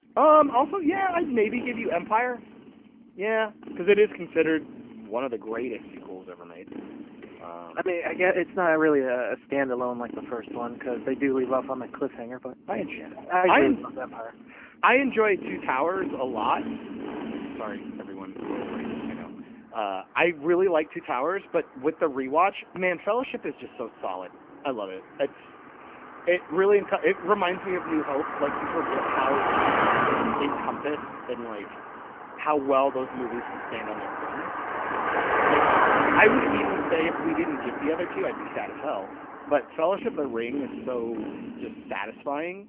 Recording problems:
phone-call audio; nothing above 3 kHz
traffic noise; loud; throughout; 4 dB below the speech

